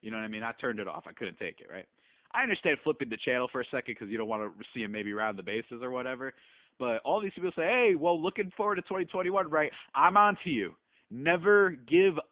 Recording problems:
phone-call audio; nothing above 3.5 kHz

